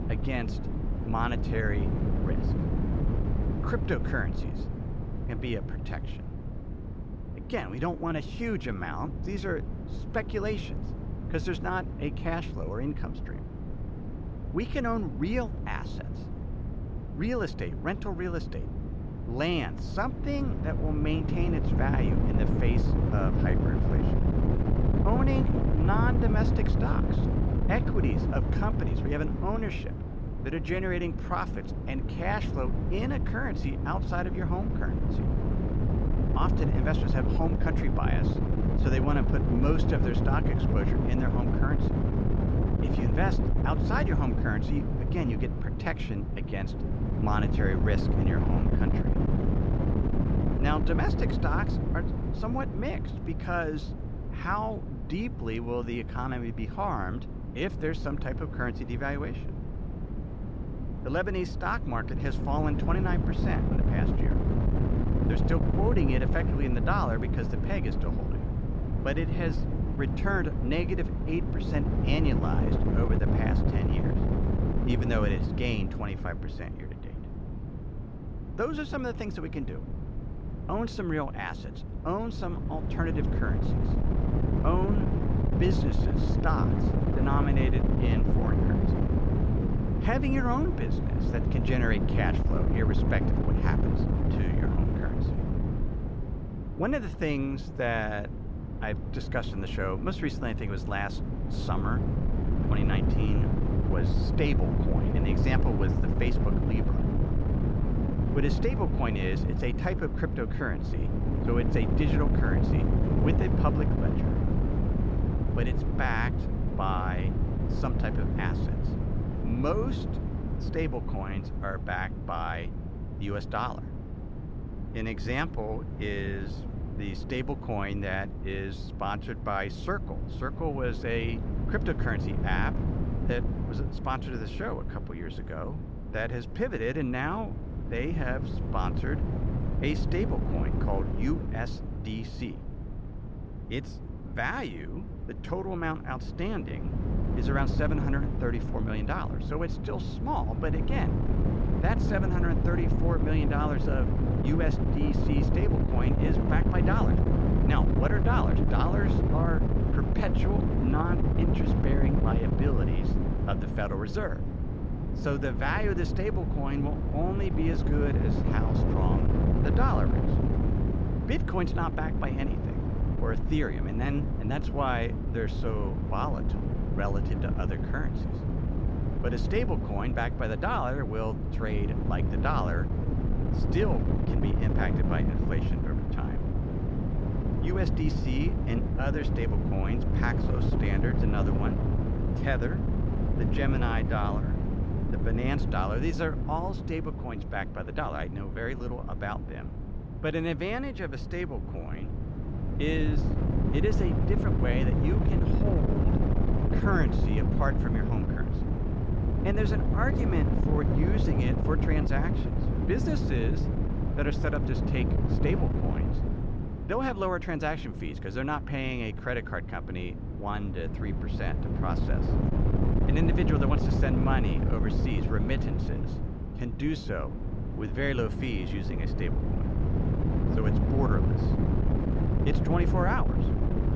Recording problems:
high frequencies cut off; noticeable; nothing above 8 kHz
wind noise on the microphone; heavy; 4 dB below the speech

